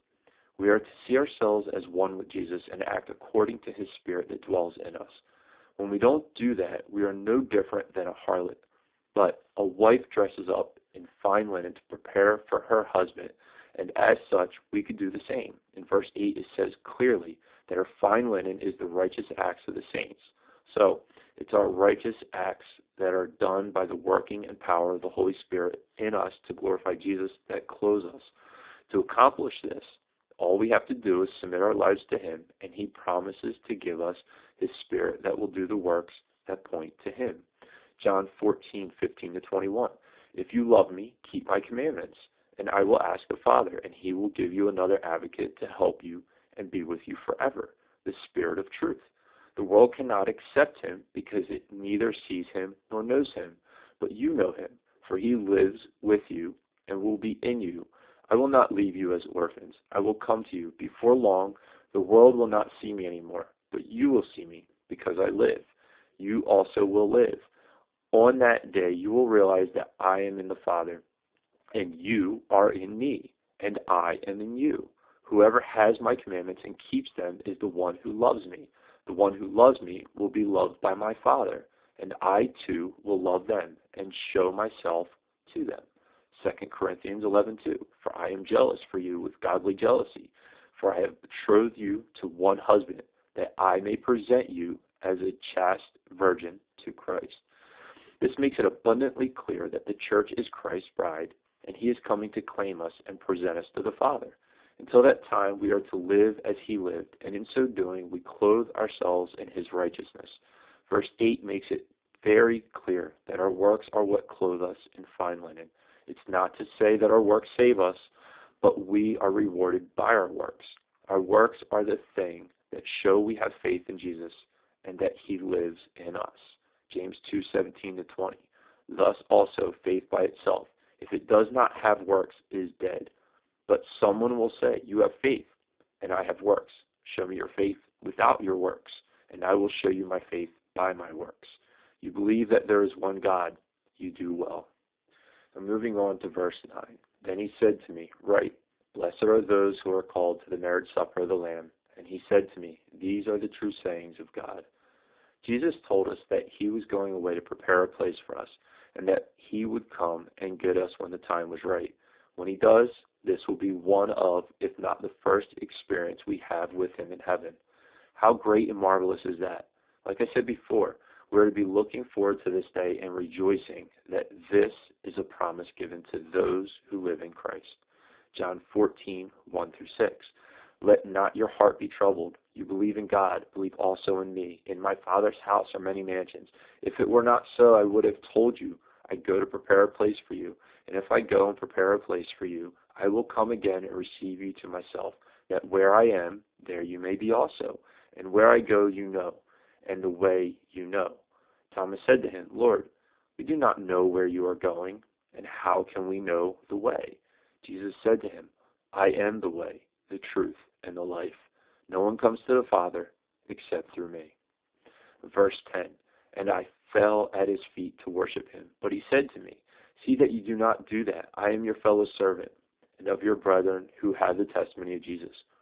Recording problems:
phone-call audio; poor line; nothing above 3.5 kHz

